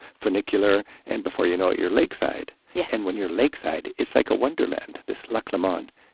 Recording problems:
phone-call audio; poor line; nothing above 4 kHz

